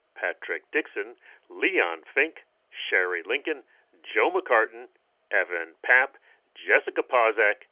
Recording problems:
phone-call audio

